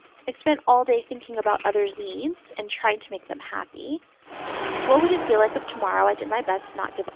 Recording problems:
phone-call audio; nothing above 3.5 kHz
traffic noise; loud; throughout; 9 dB below the speech

